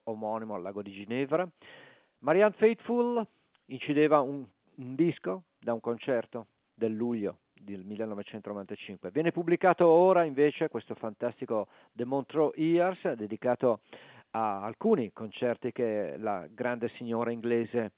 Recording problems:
phone-call audio

